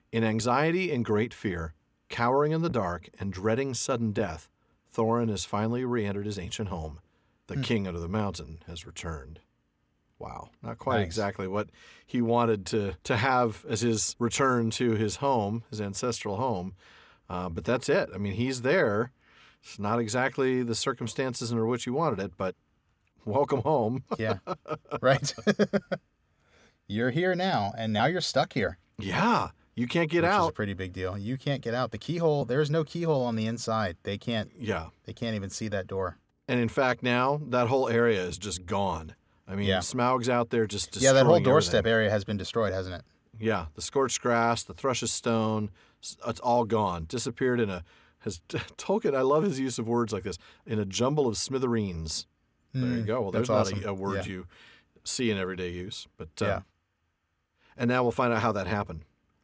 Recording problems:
high frequencies cut off; noticeable; nothing above 8 kHz

